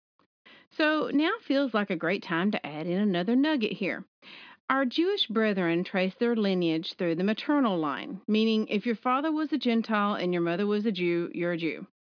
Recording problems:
high frequencies cut off; noticeable; nothing above 5.5 kHz

